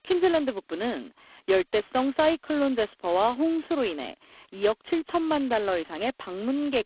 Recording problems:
phone-call audio; poor line; nothing above 4 kHz

